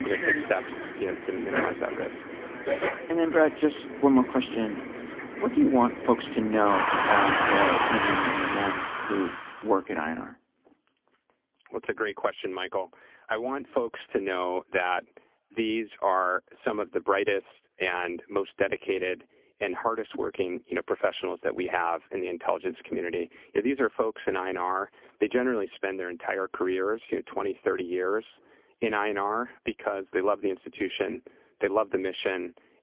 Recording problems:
phone-call audio; poor line; nothing above 3.5 kHz
traffic noise; loud; until 9.5 s; 1 dB below the speech

